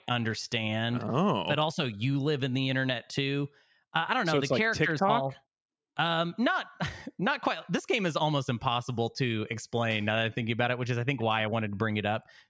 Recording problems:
high frequencies cut off; noticeable; nothing above 8 kHz

